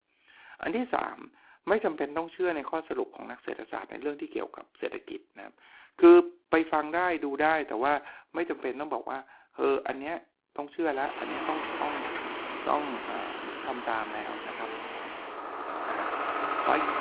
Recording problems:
phone-call audio; poor line; nothing above 4 kHz
traffic noise; loud; from 11 s on; 5 dB below the speech

